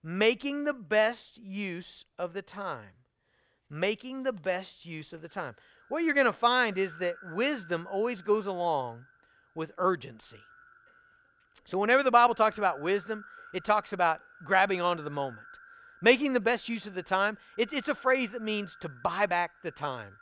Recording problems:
high frequencies cut off; severe; nothing above 4 kHz
echo of what is said; faint; from 5.5 s on; 100 ms later, 25 dB below the speech

